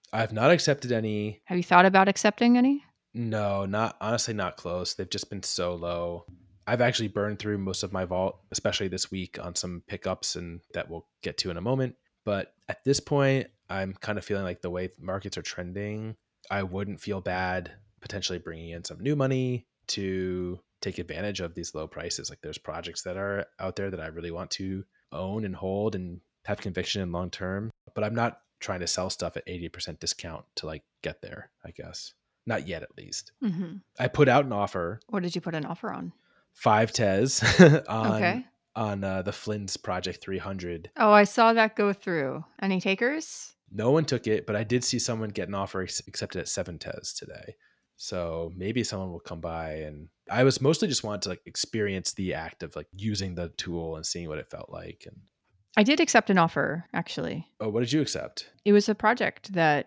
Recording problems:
high frequencies cut off; noticeable; nothing above 8 kHz

